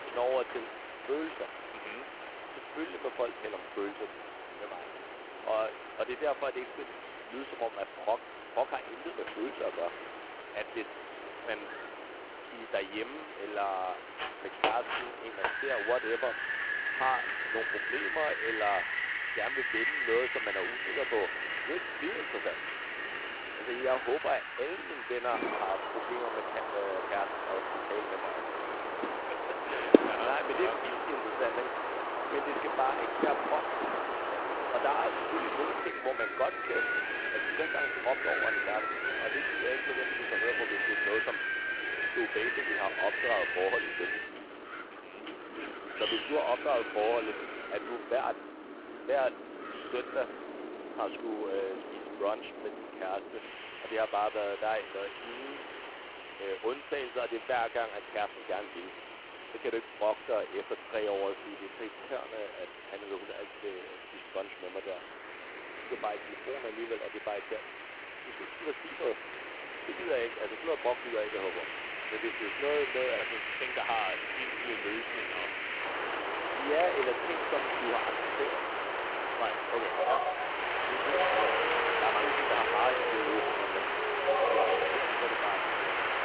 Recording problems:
phone-call audio; poor line; nothing above 4 kHz
wind in the background; very loud; throughout; 2 dB above the speech

